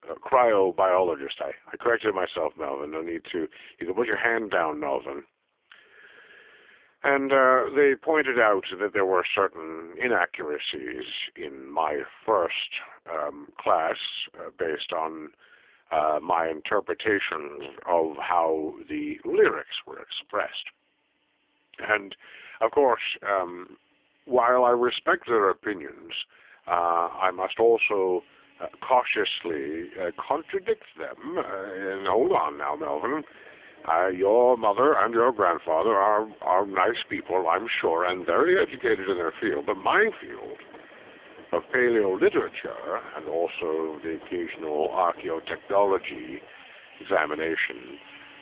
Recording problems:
phone-call audio; poor line; nothing above 3.5 kHz
machinery noise; faint; throughout; 25 dB below the speech

